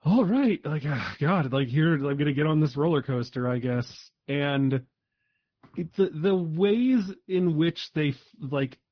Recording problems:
high frequencies cut off; noticeable; nothing above 5.5 kHz
garbled, watery; slightly

